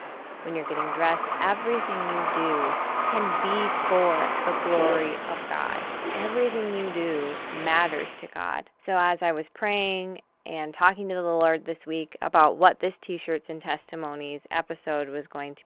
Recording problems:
phone-call audio
traffic noise; loud; until 8 s; 1 dB below the speech

